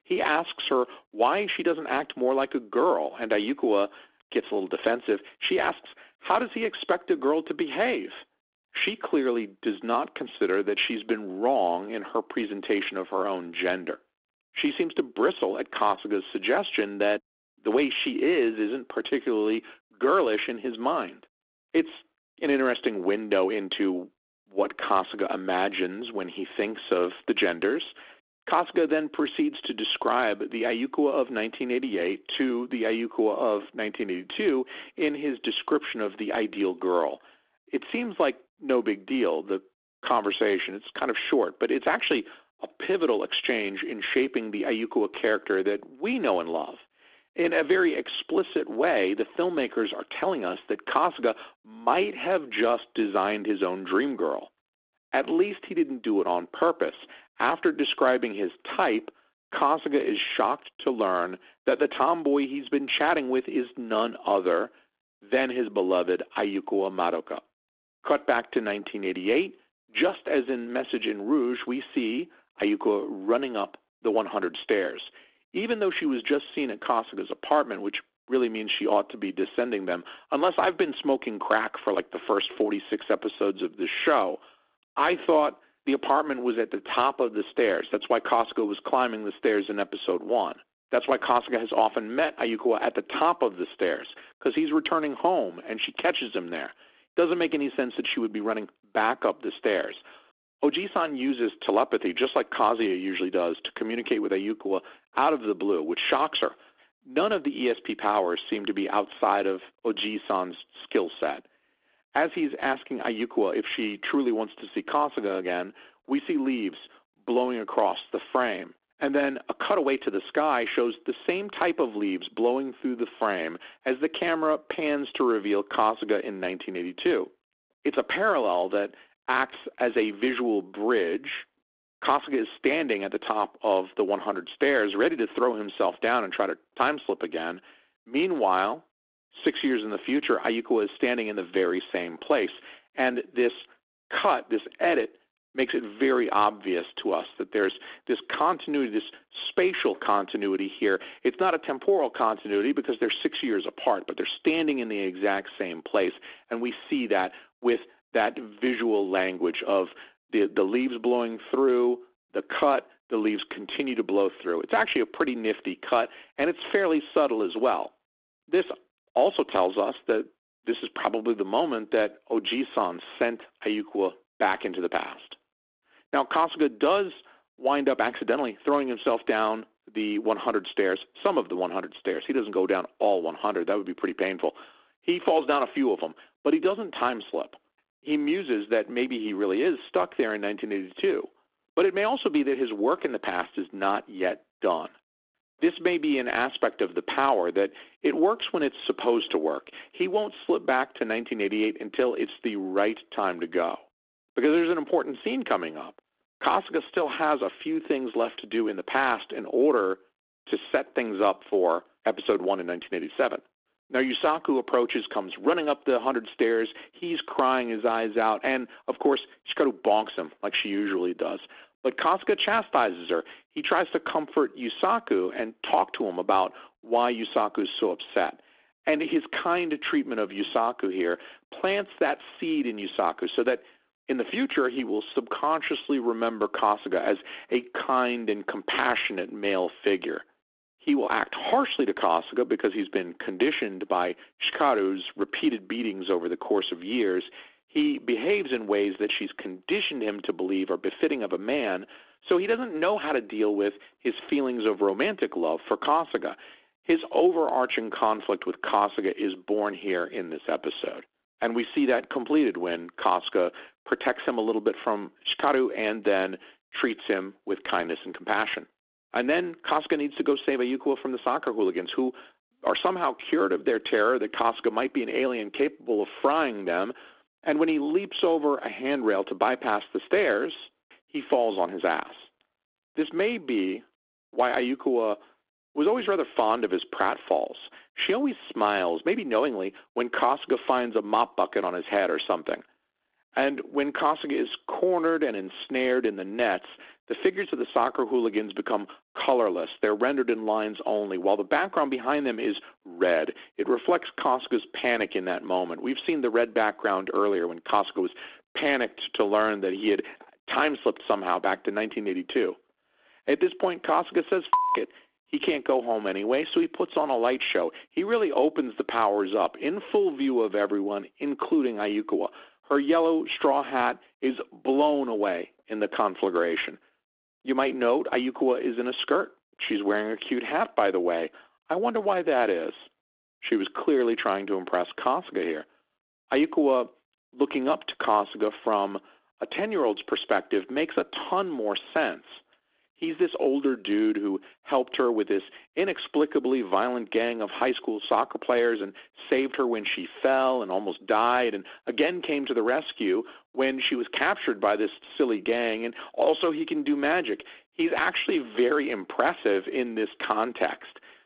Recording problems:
phone-call audio; nothing above 3.5 kHz

